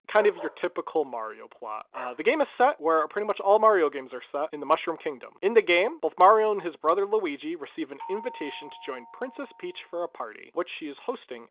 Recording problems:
phone-call audio; nothing above 3.5 kHz
dog barking; faint; until 2 s; peak 10 dB below the speech
doorbell; faint; from 8 to 9.5 s; peak 15 dB below the speech

